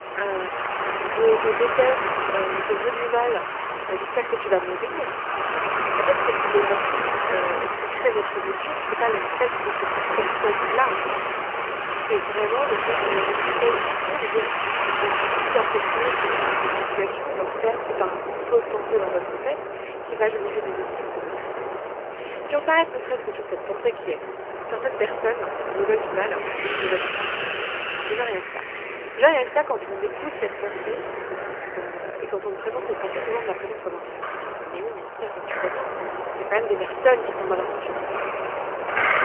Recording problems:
phone-call audio; poor line; nothing above 3 kHz
wind in the background; loud; throughout; as loud as the speech

